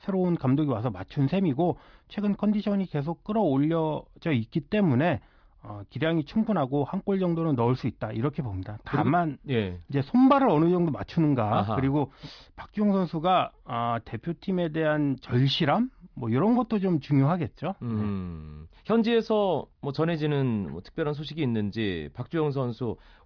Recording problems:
high frequencies cut off; noticeable; nothing above 5.5 kHz

